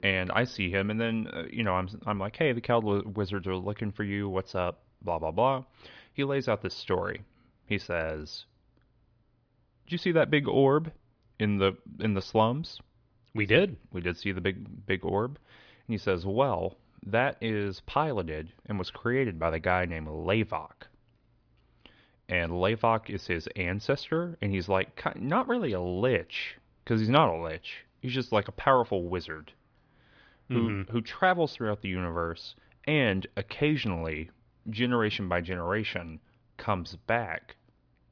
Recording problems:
high frequencies cut off; noticeable; nothing above 5.5 kHz

